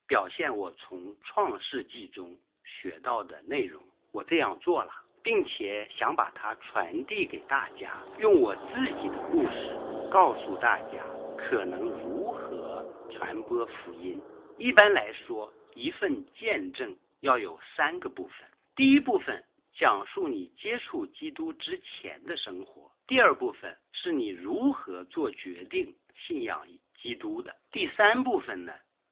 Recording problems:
phone-call audio; nothing above 3.5 kHz
traffic noise; noticeable; throughout; 10 dB below the speech

